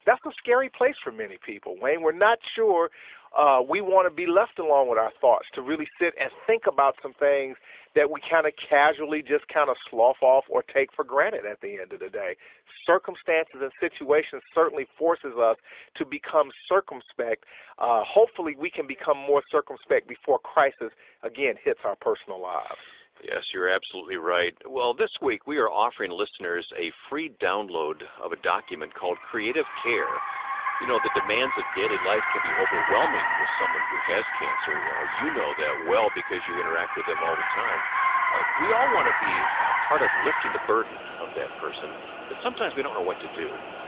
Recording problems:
phone-call audio; nothing above 3.5 kHz
traffic noise; loud; throughout; 1 dB below the speech

